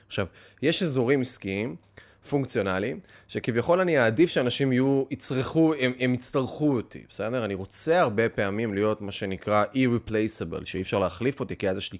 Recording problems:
high frequencies cut off; severe; nothing above 4 kHz

